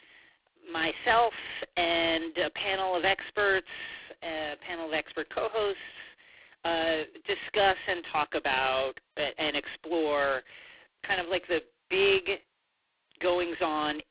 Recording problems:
phone-call audio; poor line
thin; very; fading below 300 Hz

